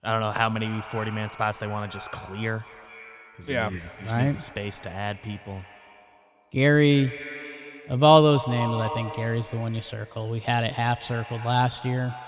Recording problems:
high frequencies cut off; severe; nothing above 4 kHz
echo of what is said; noticeable; throughout; 230 ms later, 15 dB below the speech

